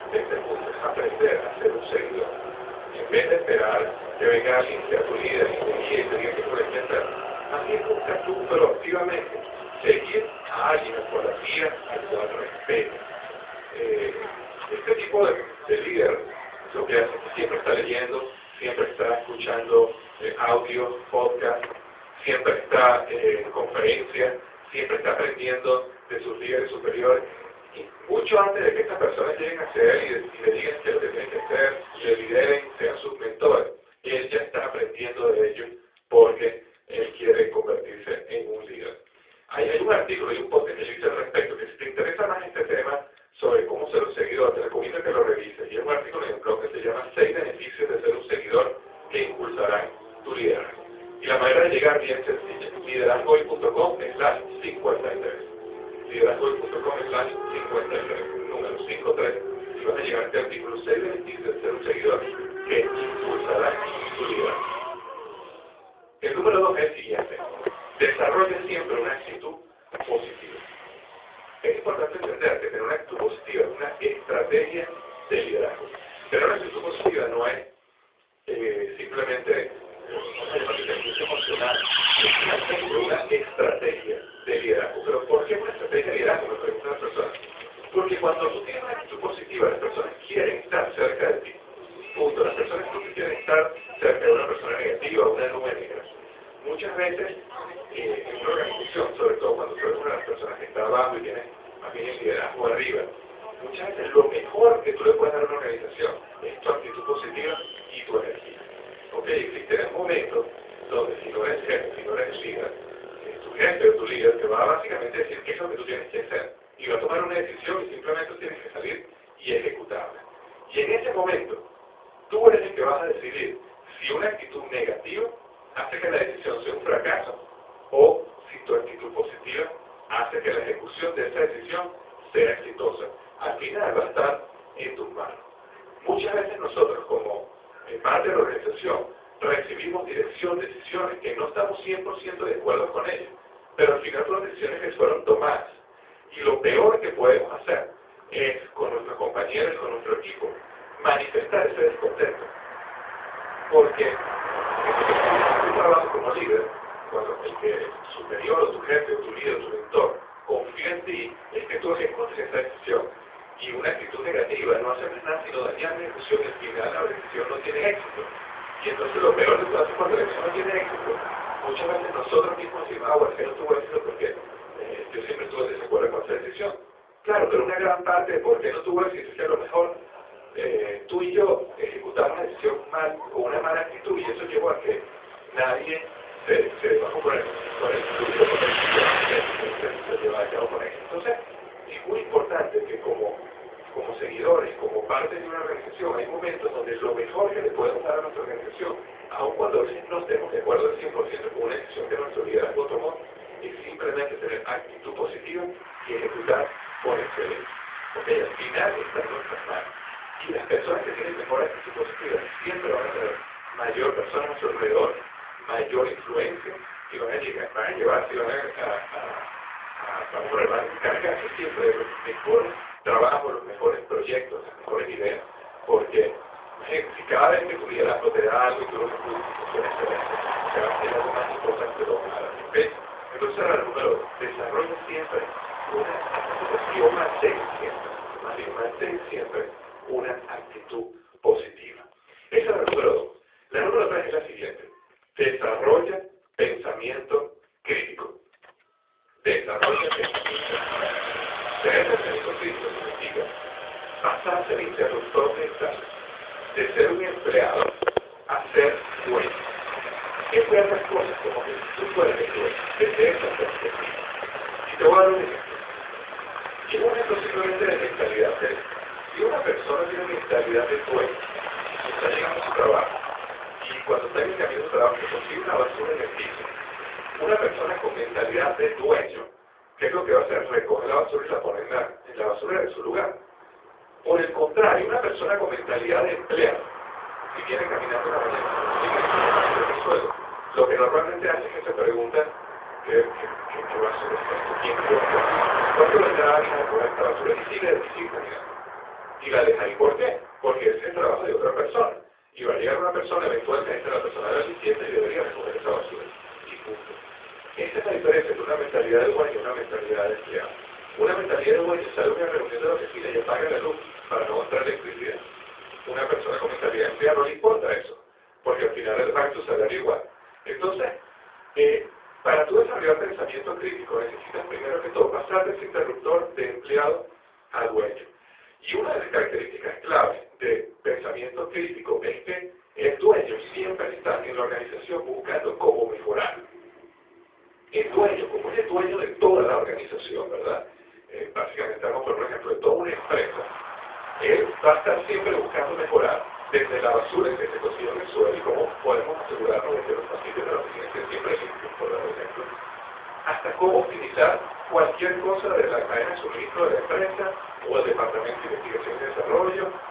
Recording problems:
off-mic speech; far
room echo; slight; dies away in 0.4 s
phone-call audio
traffic noise; loud; throughout; 8 dB below the speech

